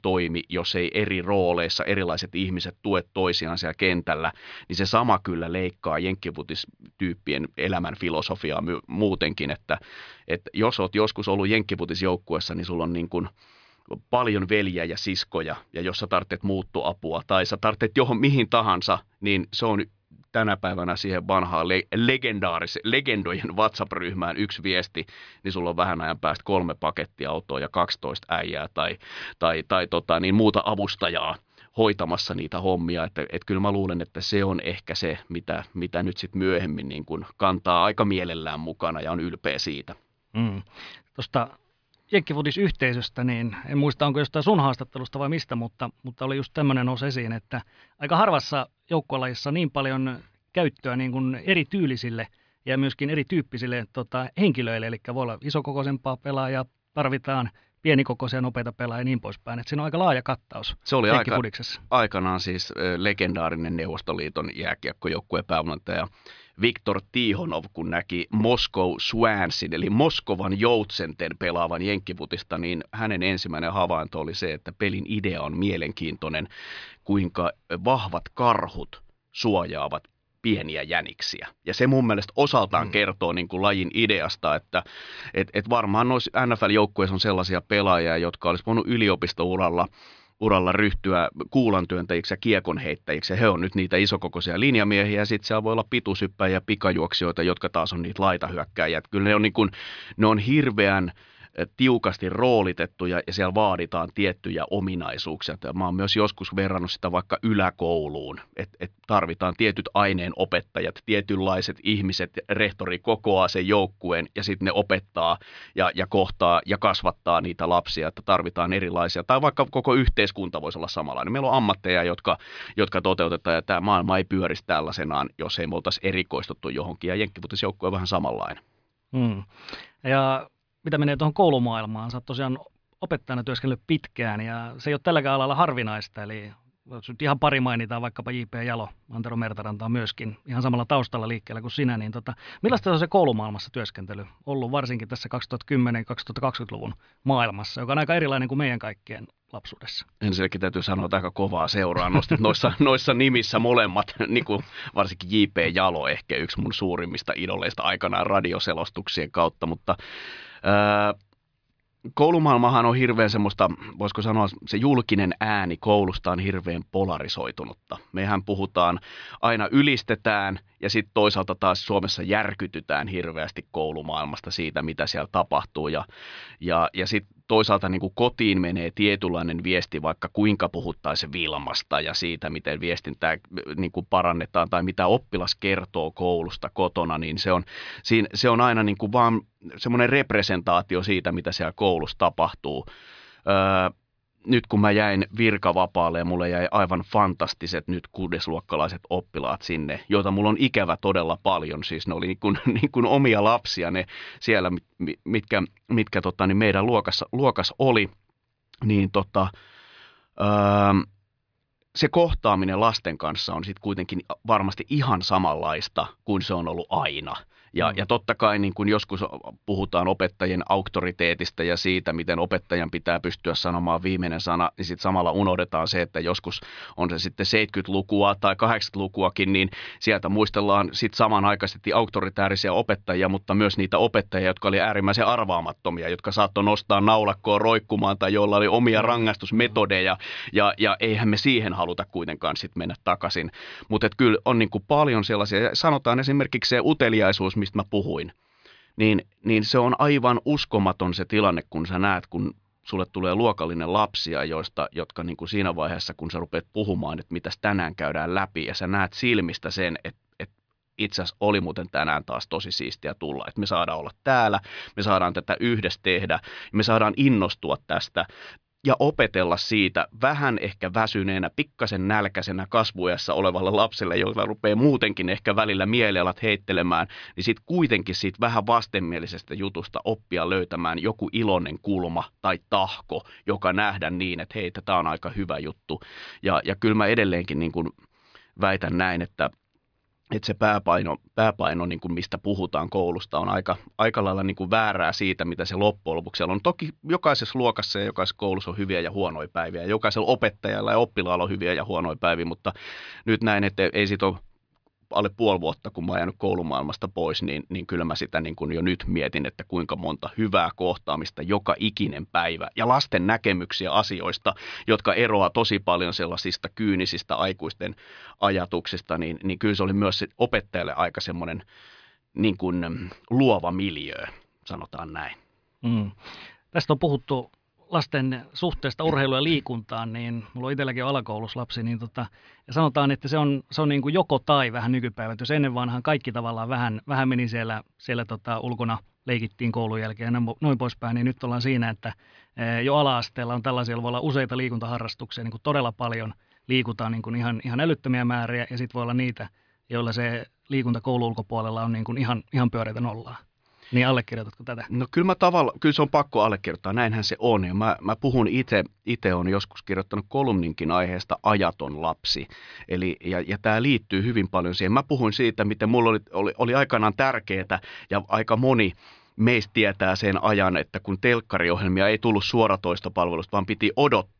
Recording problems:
high frequencies cut off; noticeable; nothing above 5.5 kHz

